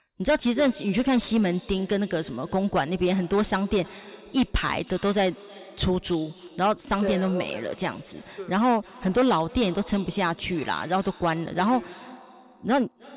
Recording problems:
high frequencies cut off; severe; nothing above 4 kHz
echo of what is said; faint; throughout; 310 ms later, 20 dB below the speech
distortion; slight; 5% of the sound clipped

